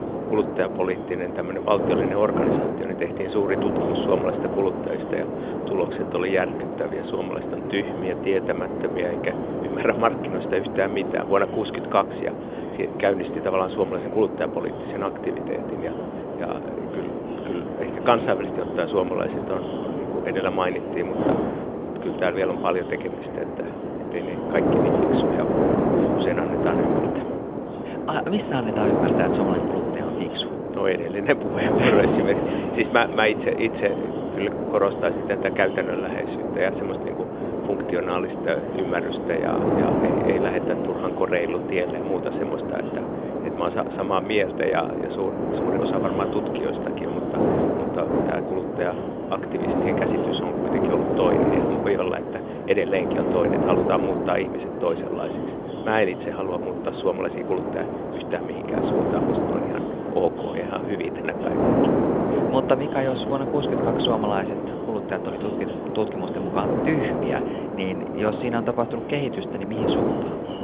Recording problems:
phone-call audio; nothing above 3.5 kHz
wind noise on the microphone; heavy; 2 dB below the speech
background chatter; noticeable; throughout; 4 voices, 20 dB below the speech

